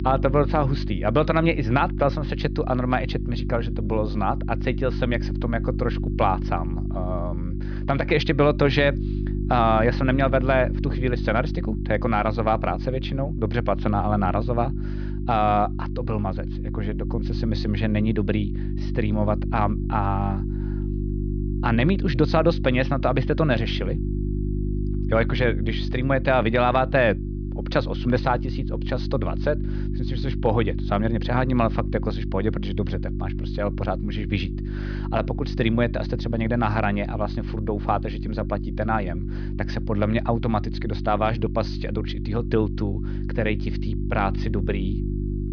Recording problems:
high frequencies cut off; noticeable; nothing above 5.5 kHz
electrical hum; noticeable; throughout; 50 Hz, 15 dB below the speech

